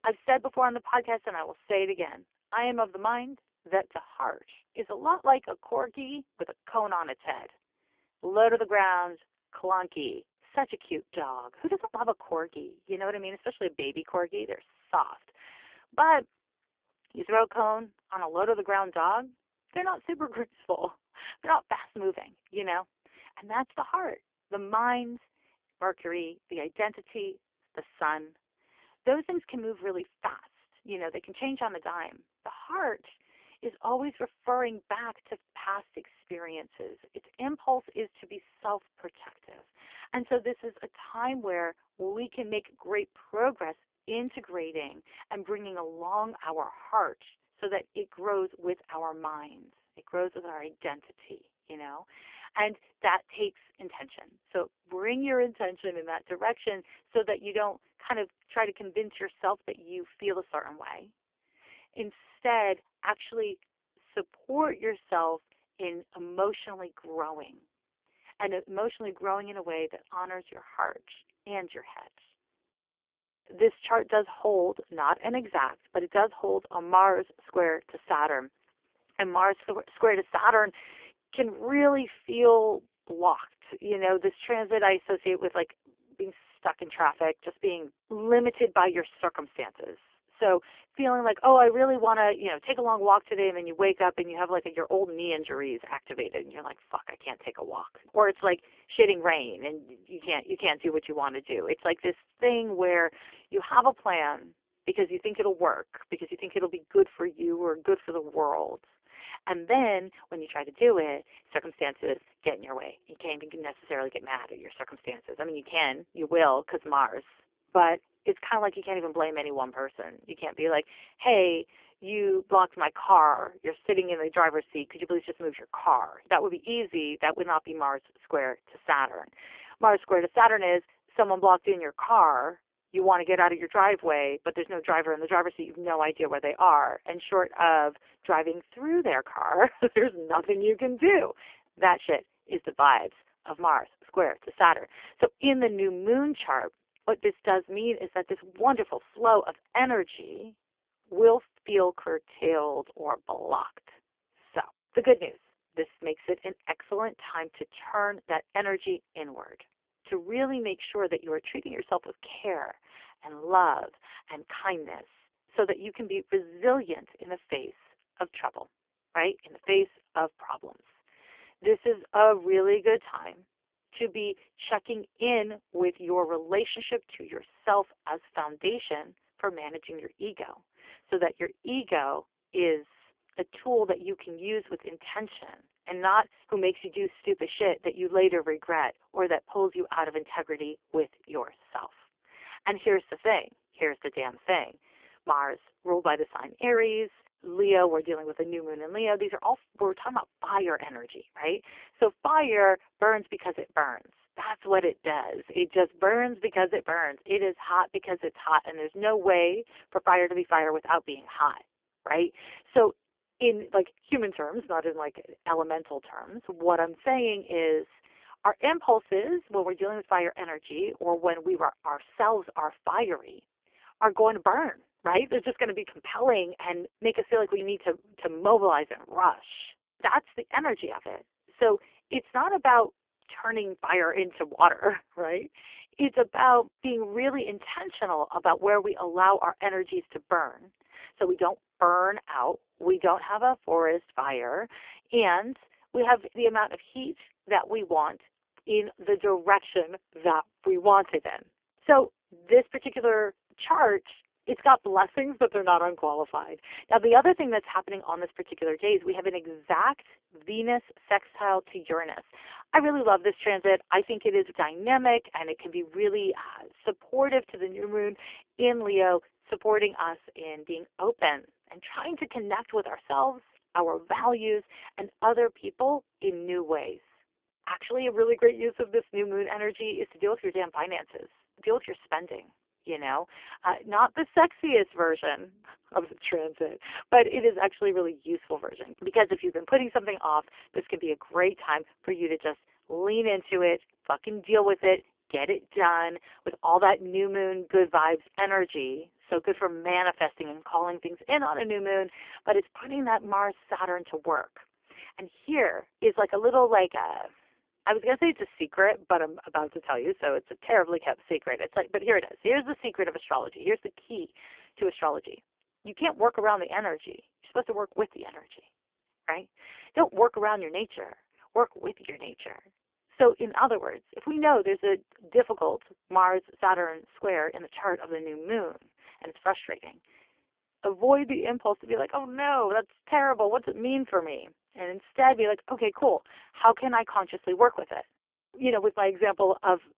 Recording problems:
phone-call audio; poor line; nothing above 3 kHz

